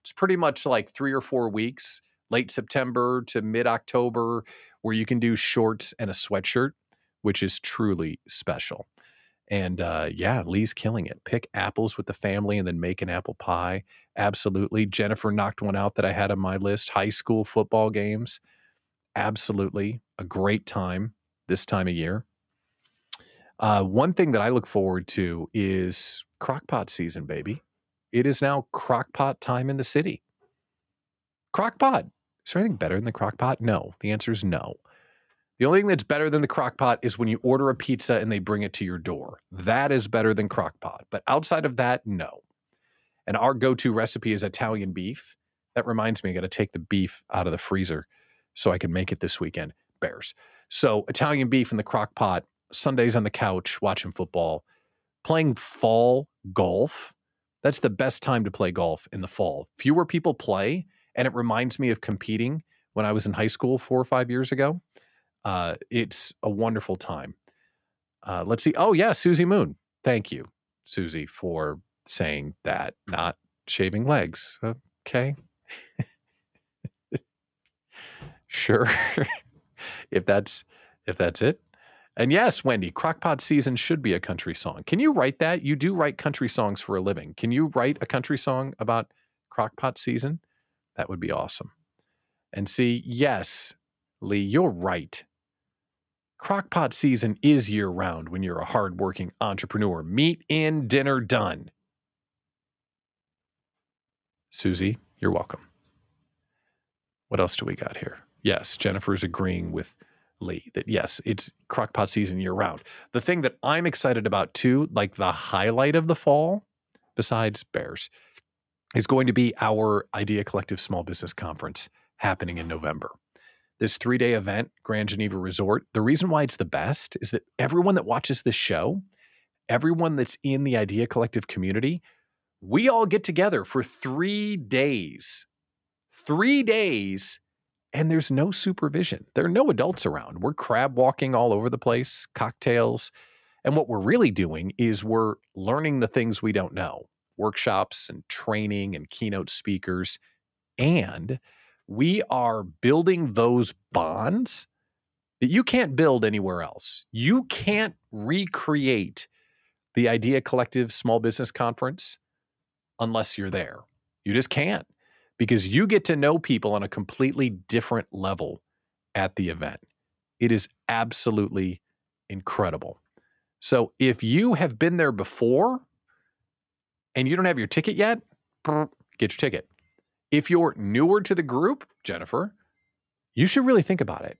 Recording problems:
high frequencies cut off; severe; nothing above 4 kHz

